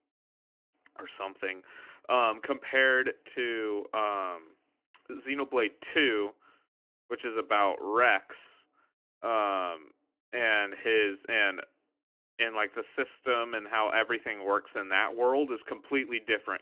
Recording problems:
phone-call audio; nothing above 3 kHz

